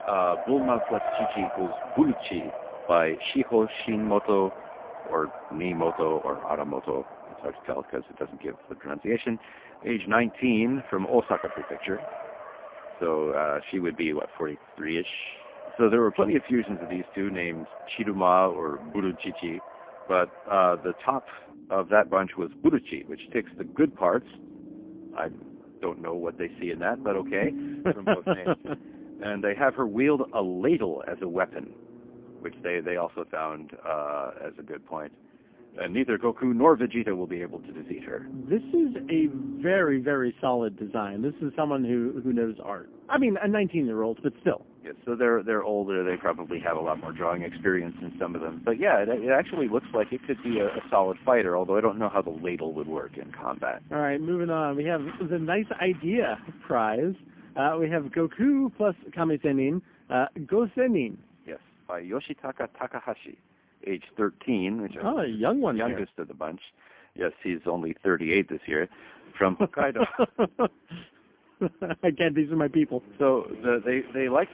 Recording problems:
phone-call audio; poor line; nothing above 3.5 kHz
traffic noise; noticeable; throughout; 15 dB below the speech

